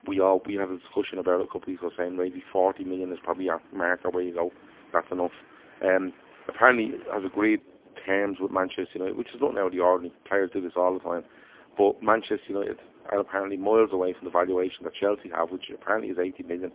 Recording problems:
phone-call audio; poor line; nothing above 3.5 kHz
traffic noise; faint; throughout; 25 dB below the speech

